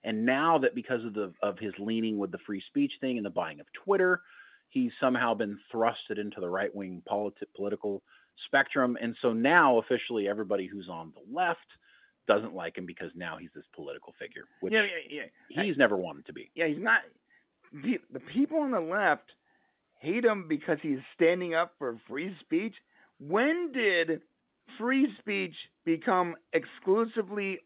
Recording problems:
phone-call audio; nothing above 3.5 kHz

